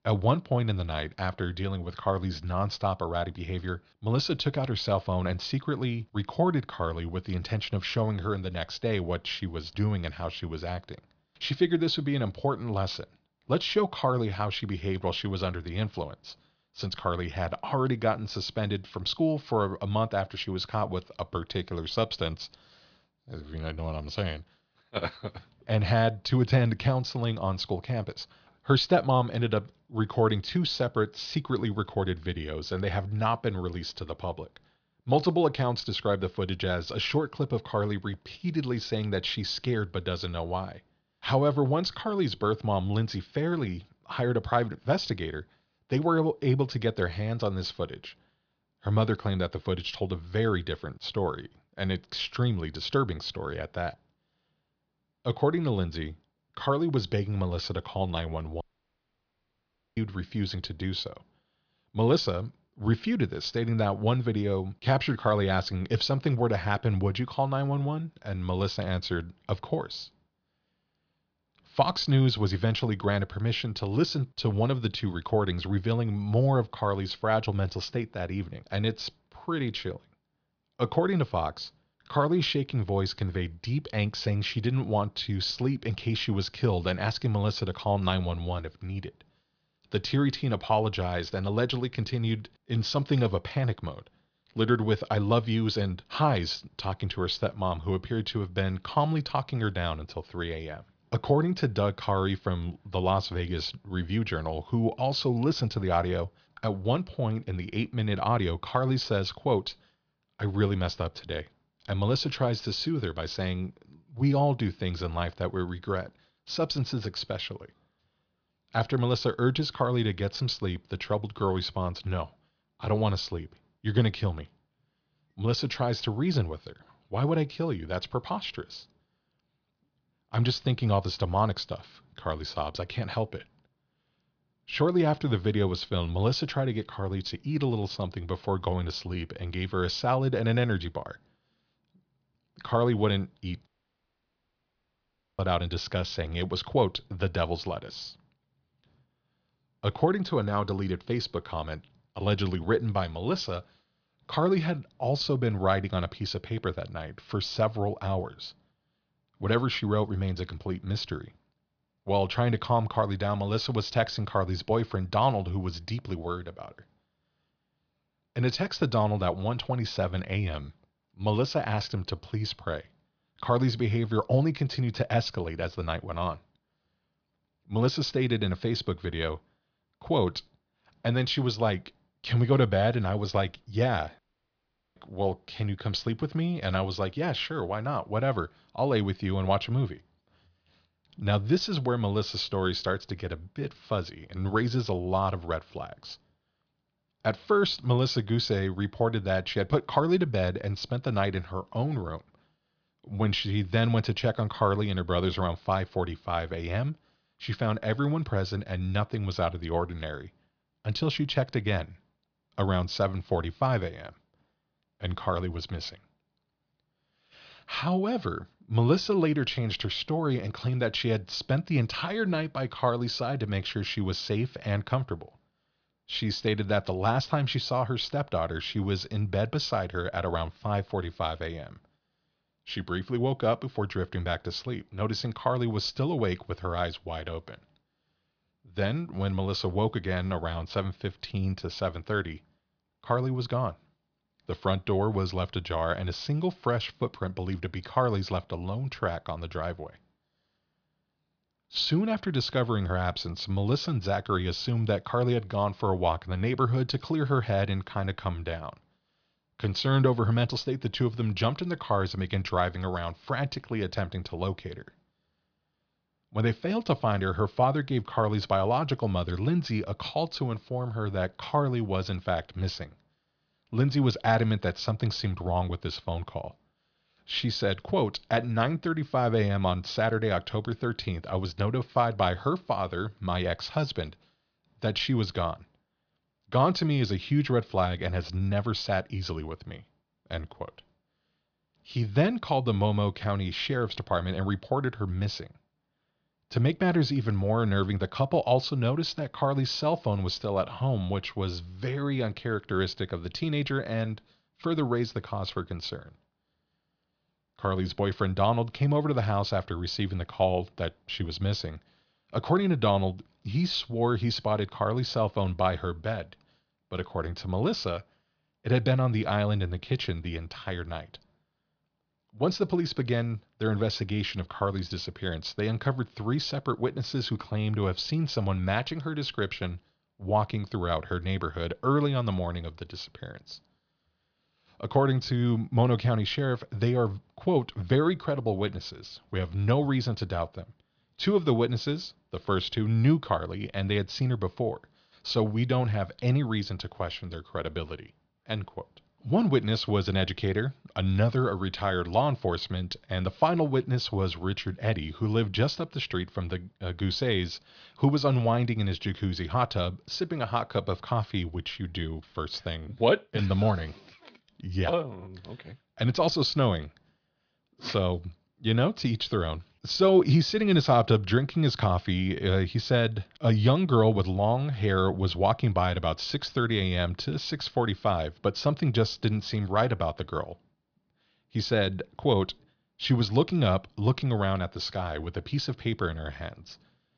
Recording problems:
high frequencies cut off; noticeable; nothing above 5.5 kHz
audio cutting out; at 59 s for 1.5 s, at 2:24 for 1.5 s and at 3:04 for 1 s

